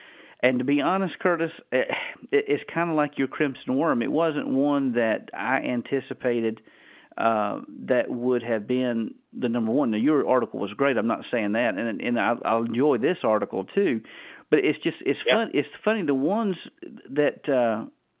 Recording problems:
phone-call audio; nothing above 3.5 kHz

